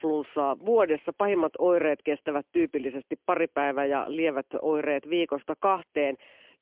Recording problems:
phone-call audio; poor line; nothing above 3 kHz

